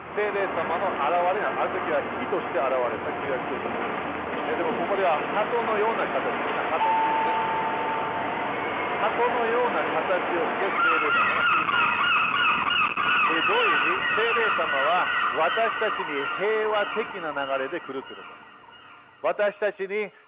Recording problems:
distortion; heavy; 7 dB below the speech
phone-call audio
animal sounds; very loud; throughout; 2 dB above the speech
traffic noise; loud; throughout; 9 dB below the speech
doorbell; loud; from 7 to 8.5 s; peak 5 dB above the speech

